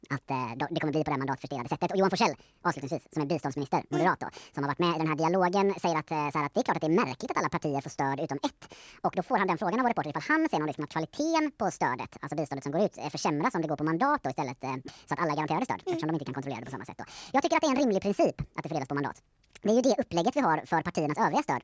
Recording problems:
wrong speed and pitch; too fast and too high; 1.6 times normal speed
high frequencies cut off; noticeable; nothing above 8 kHz

